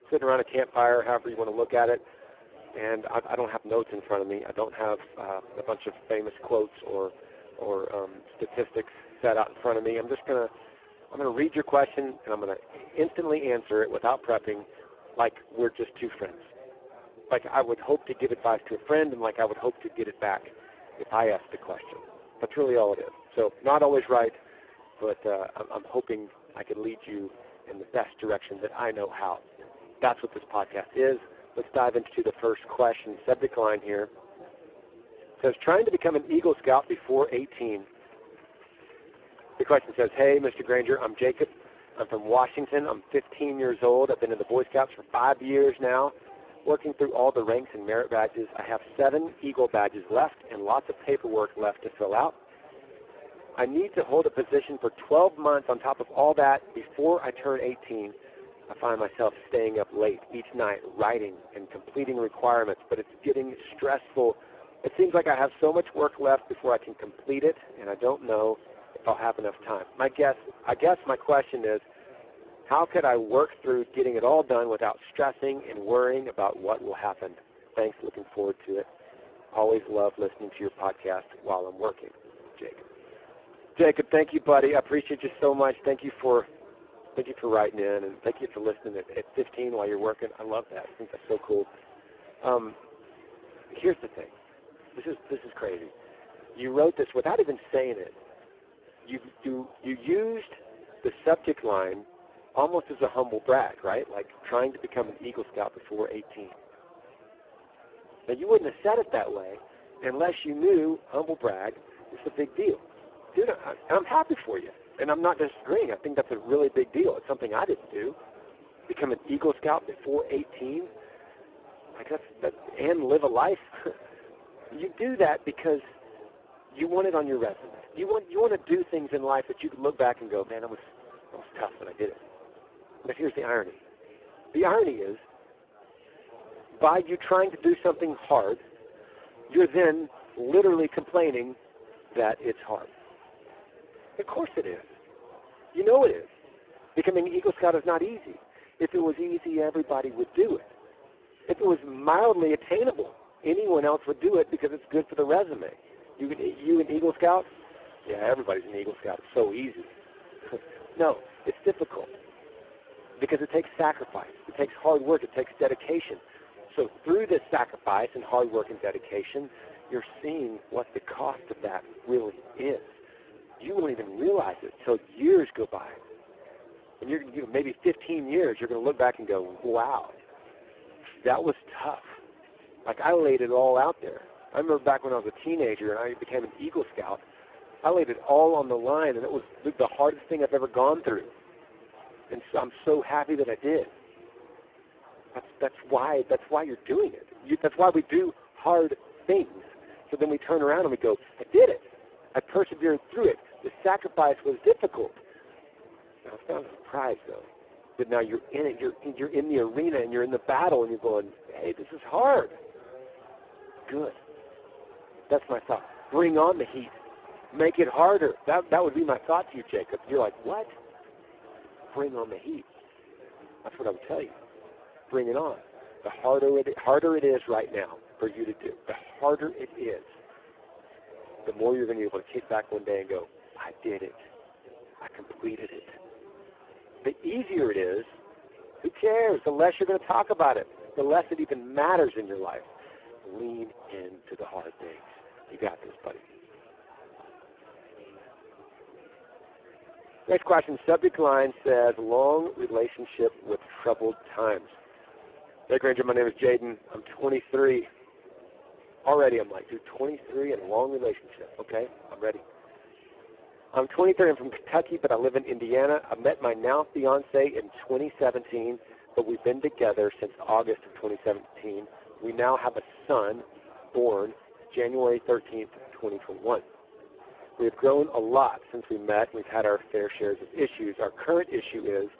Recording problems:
phone-call audio; poor line; nothing above 3.5 kHz
chatter from many people; faint; throughout; 25 dB below the speech

